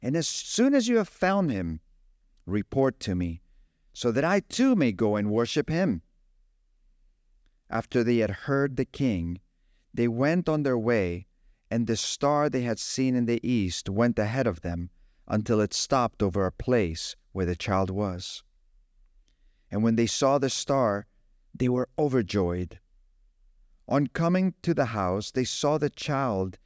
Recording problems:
high frequencies cut off; noticeable; nothing above 8 kHz

